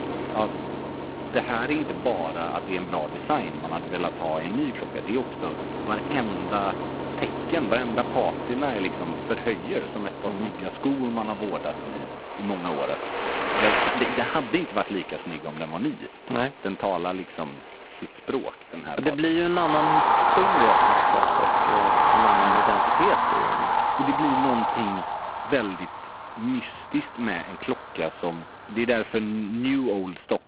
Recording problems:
phone-call audio; poor line; nothing above 4 kHz
traffic noise; very loud; throughout; 3 dB above the speech

